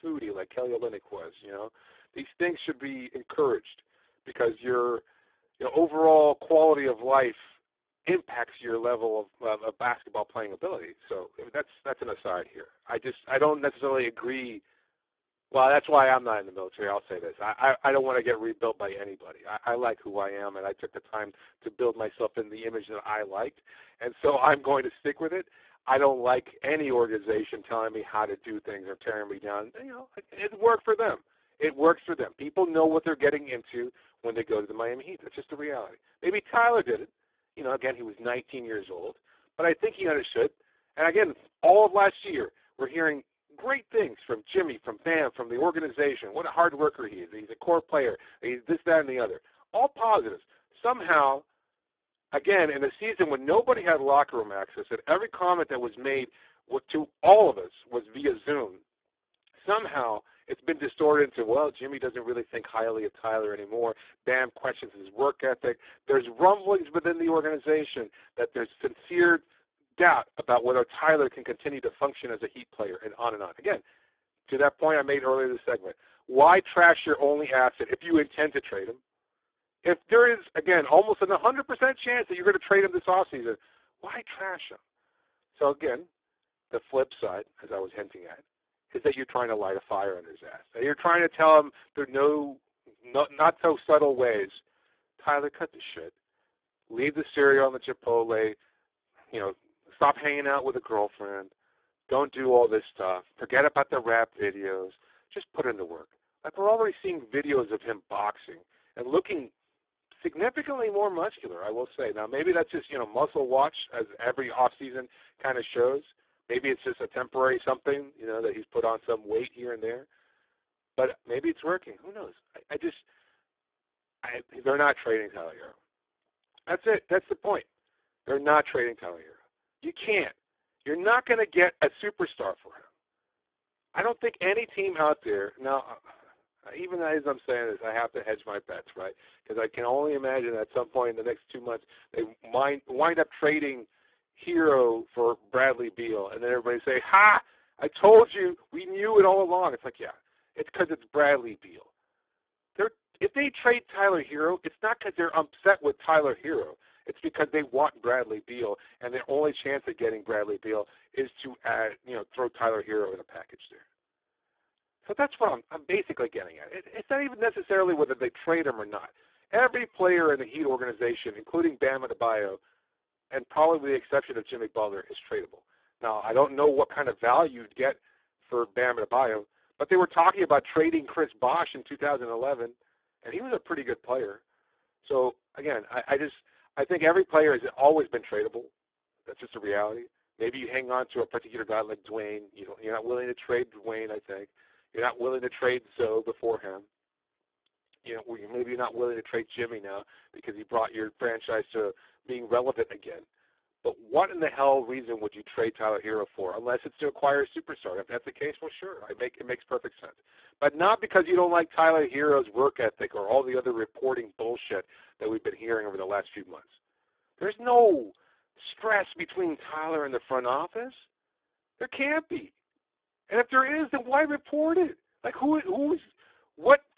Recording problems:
phone-call audio; poor line

